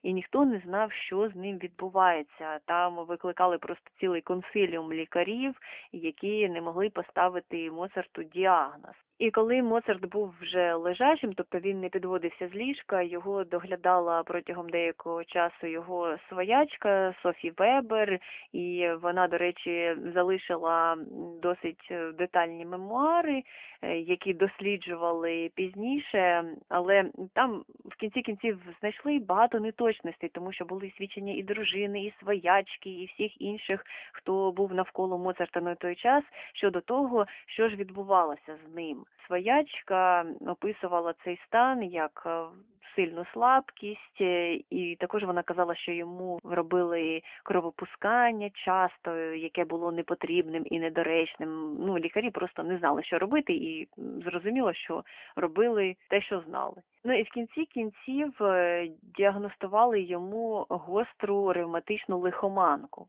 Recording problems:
phone-call audio; nothing above 3 kHz

